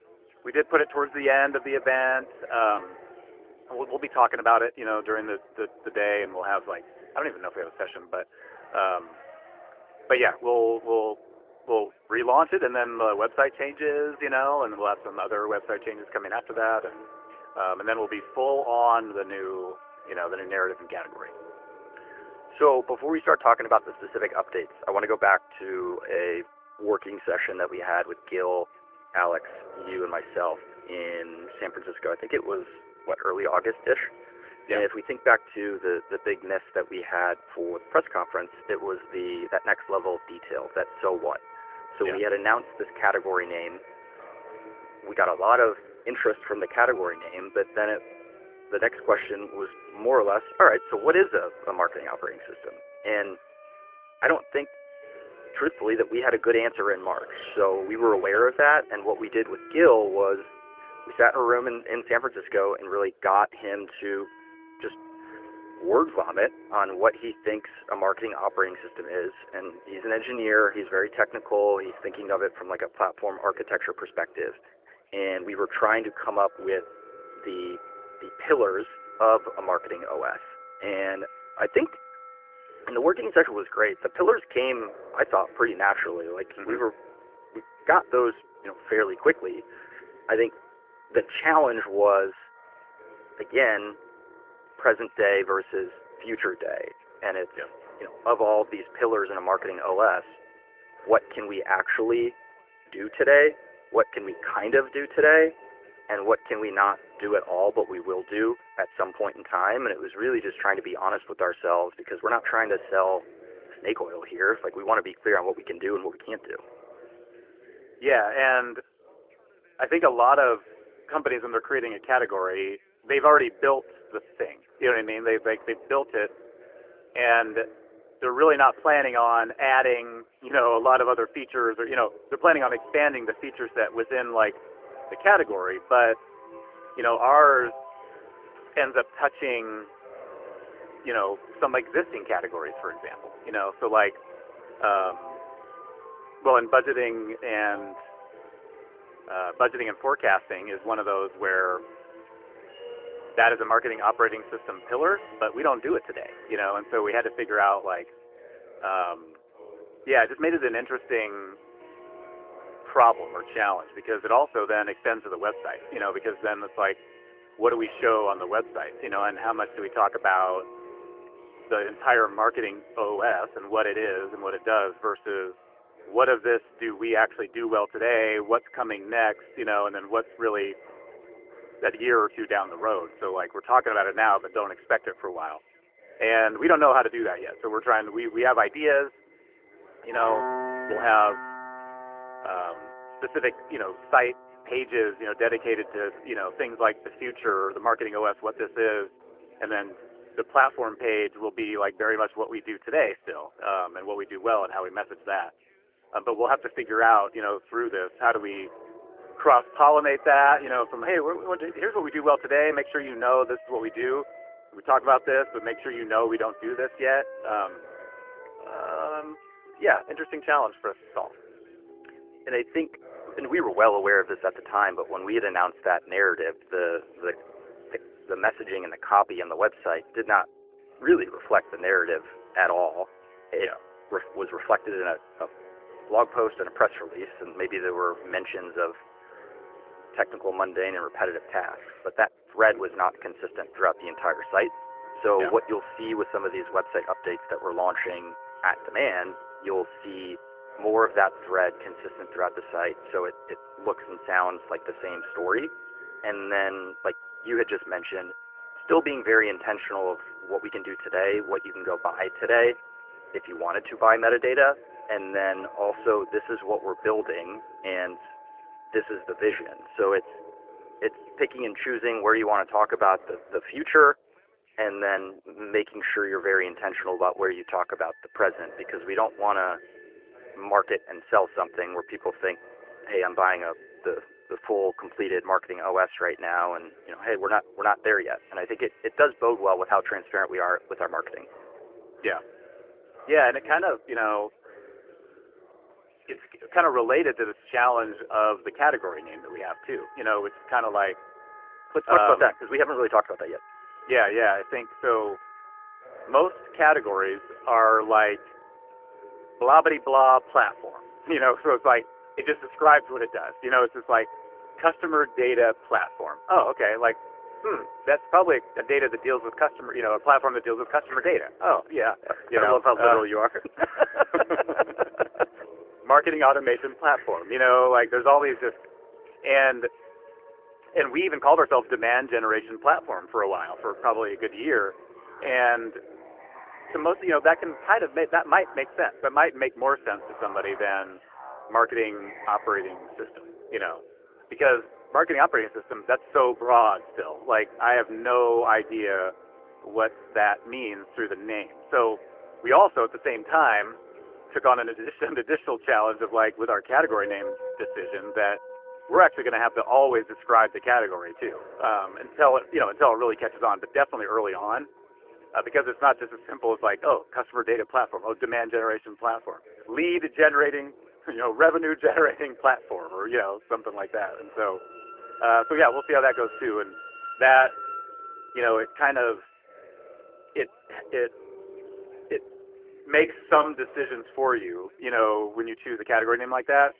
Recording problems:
muffled; very; fading above 4 kHz
phone-call audio
background music; faint; throughout; 20 dB below the speech
background chatter; faint; throughout; 2 voices, 25 dB below the speech

